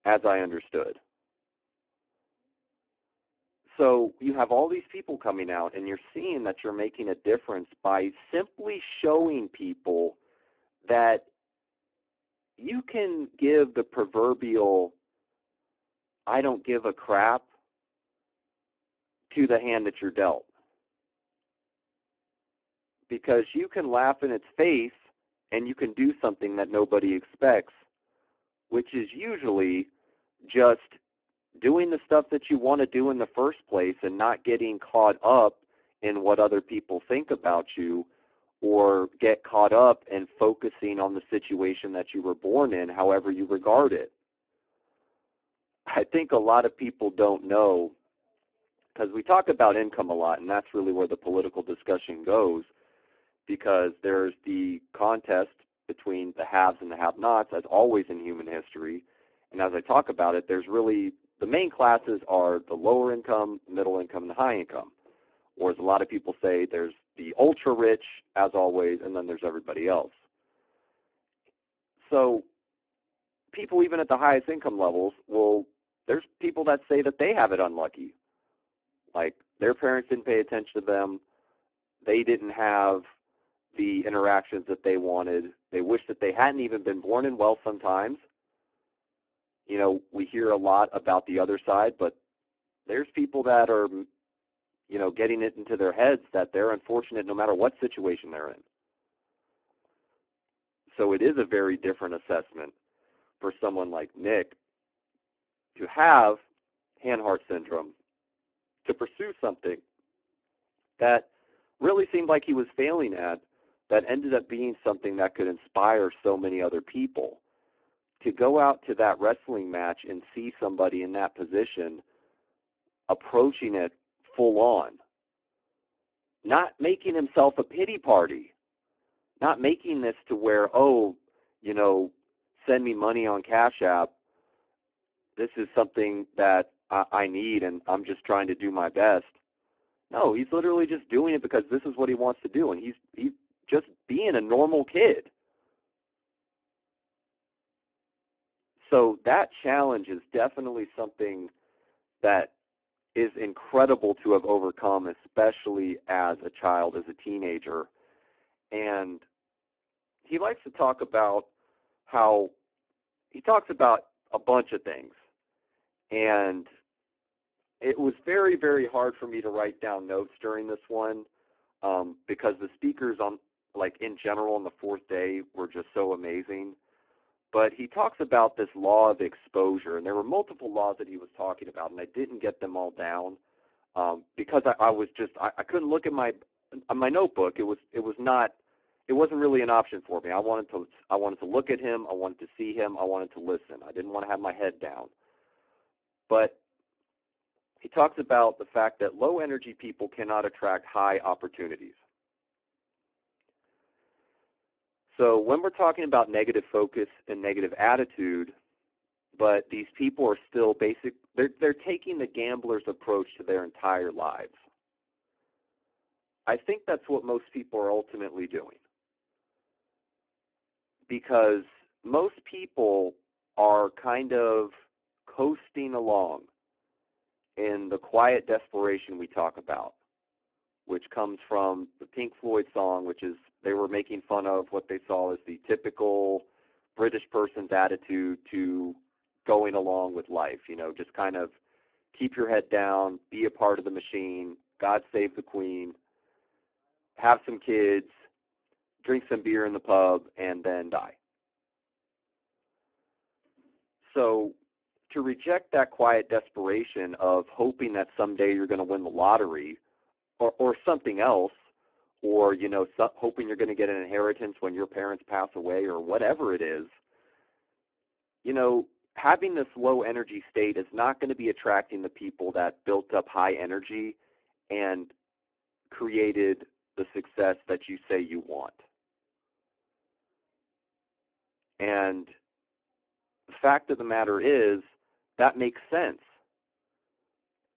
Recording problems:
phone-call audio; poor line

